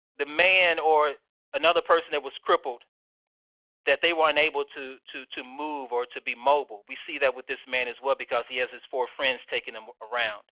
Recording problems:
phone-call audio

